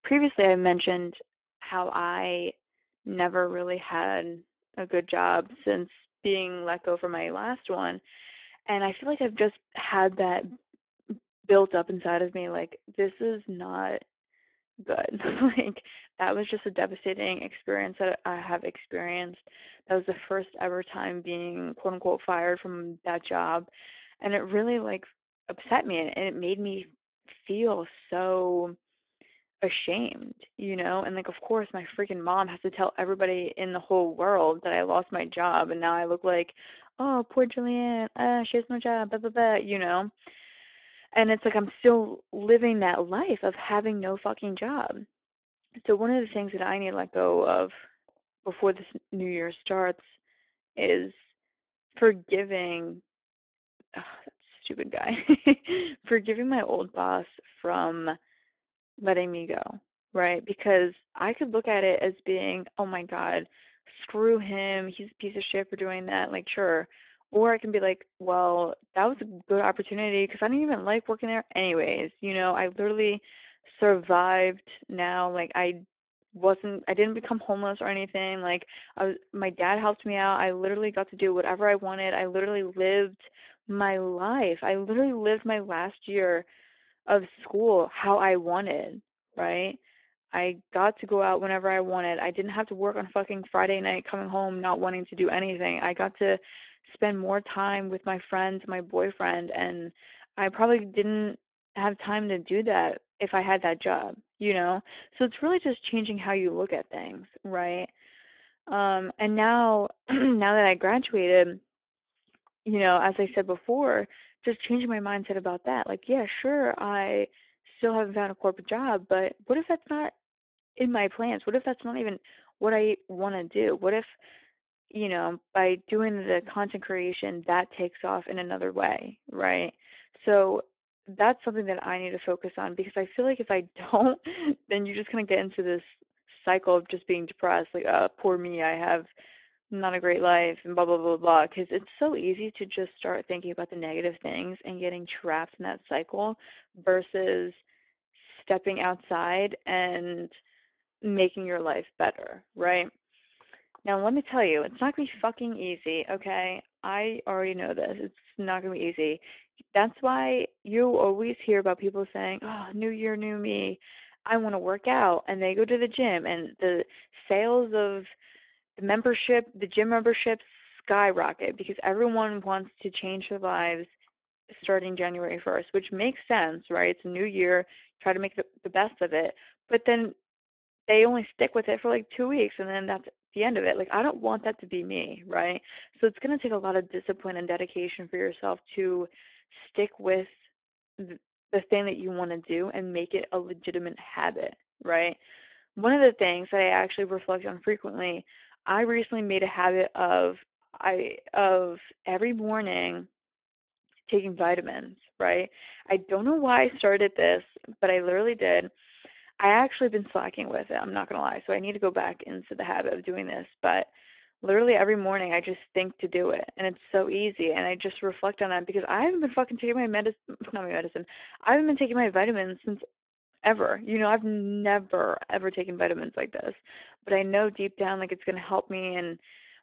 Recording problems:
phone-call audio

